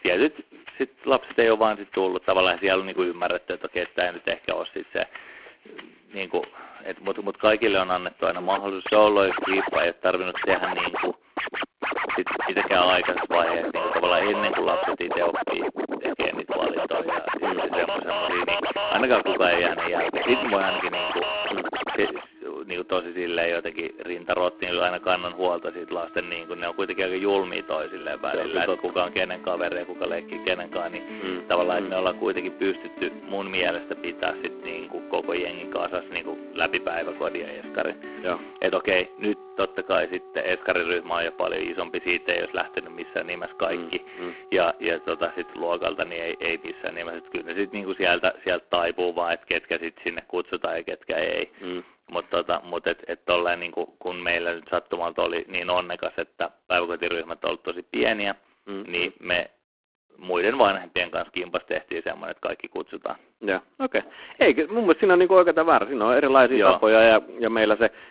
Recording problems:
phone-call audio; poor line
background music; loud; until 48 s; 5 dB below the speech

